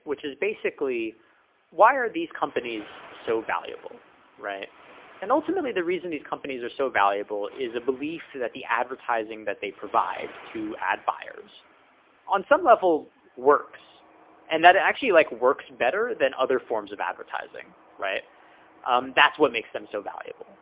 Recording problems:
phone-call audio; poor line
traffic noise; faint; throughout; 25 dB below the speech

